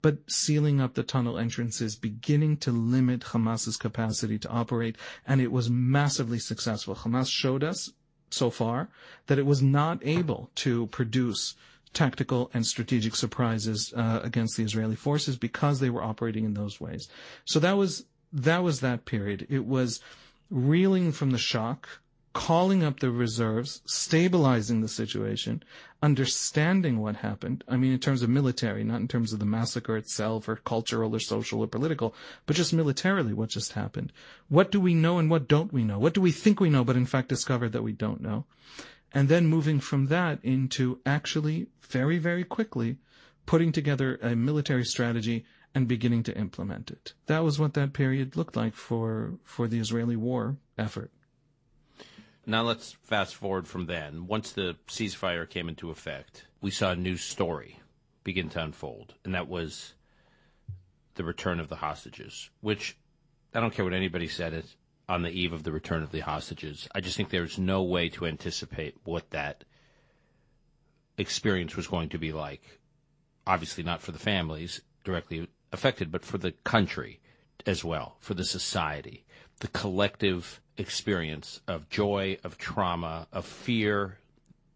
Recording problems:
high frequencies cut off; noticeable; nothing above 8 kHz
garbled, watery; slightly

